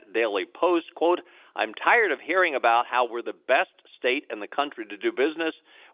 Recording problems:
phone-call audio

